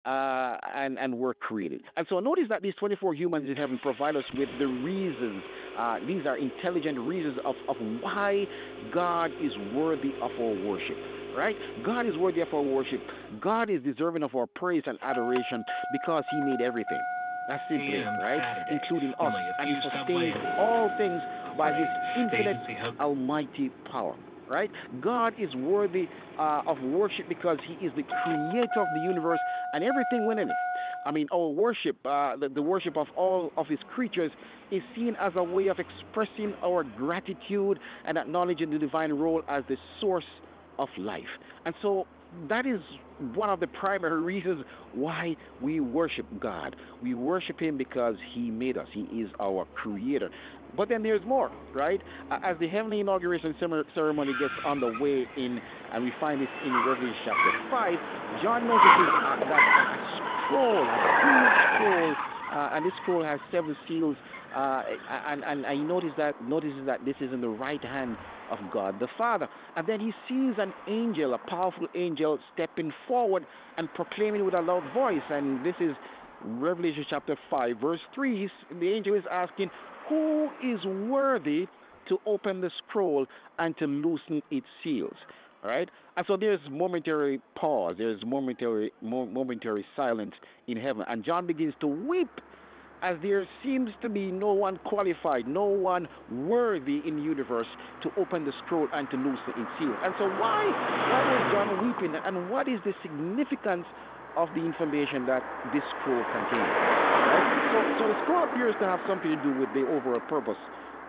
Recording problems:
phone-call audio; nothing above 3.5 kHz
traffic noise; very loud; throughout; 1 dB above the speech

